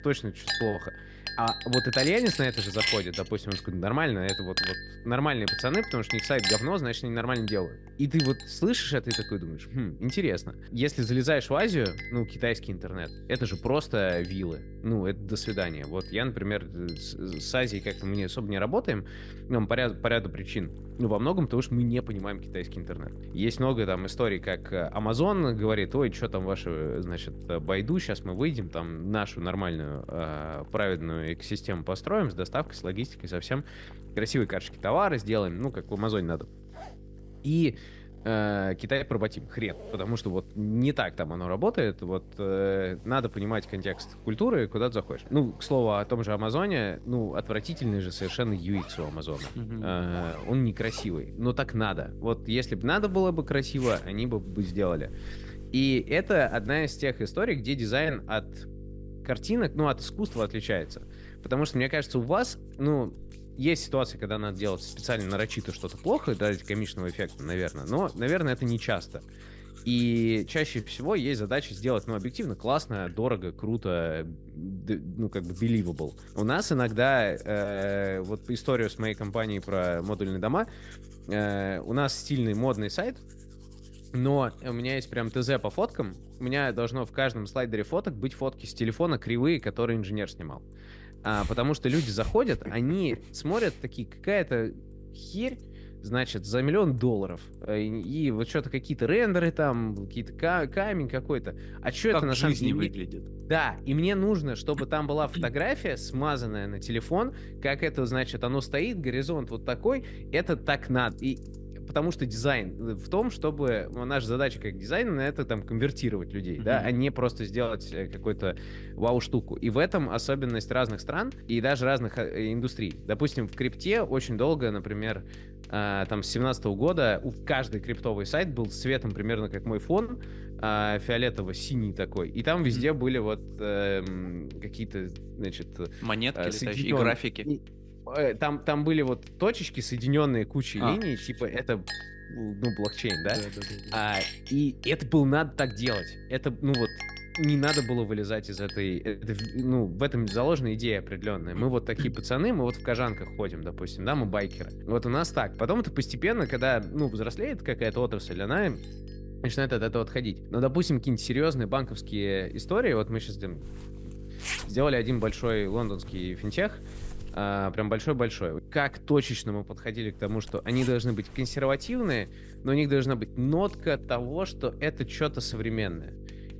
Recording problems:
high frequencies cut off; noticeable; nothing above 8 kHz
household noises; loud; throughout; 8 dB below the speech
electrical hum; faint; throughout; 50 Hz, 25 dB below the speech

